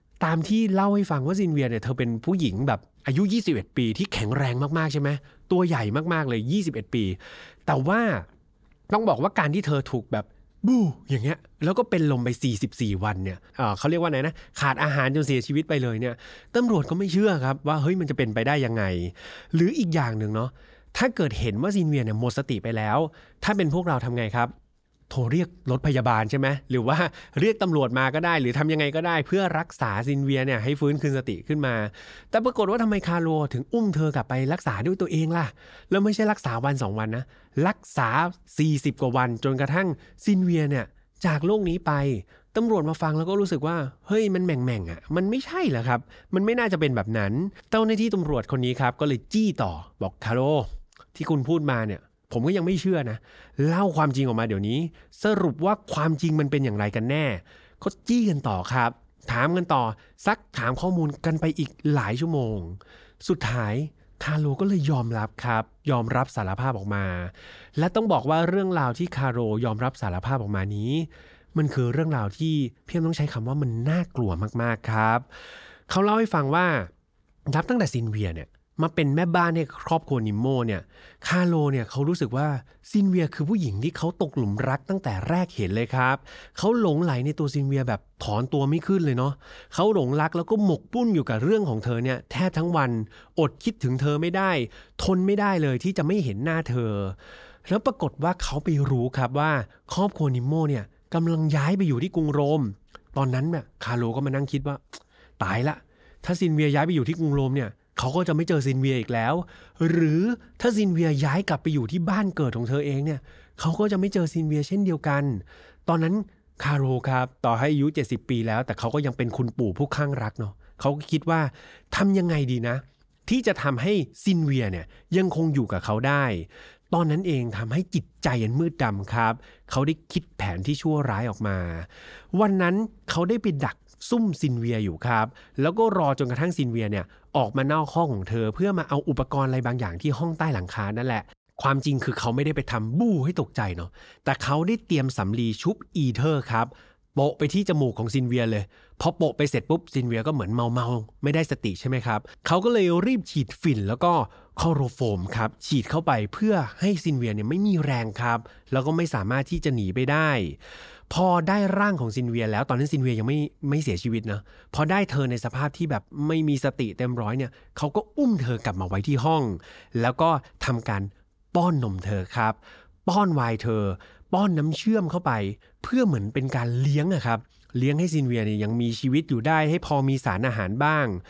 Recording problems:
high frequencies cut off; noticeable; nothing above 8 kHz

